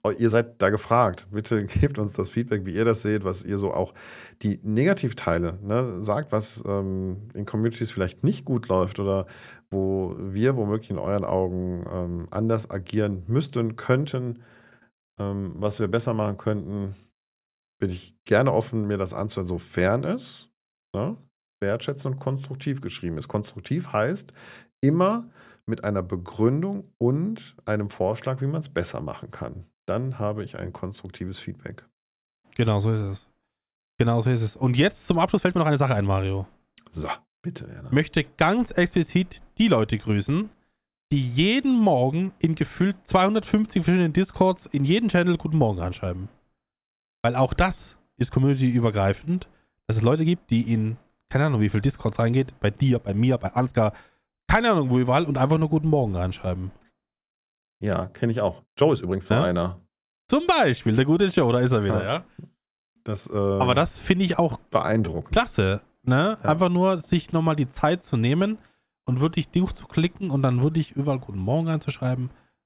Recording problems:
high frequencies cut off; severe; nothing above 4 kHz
uneven, jittery; strongly; from 14 s to 1:06

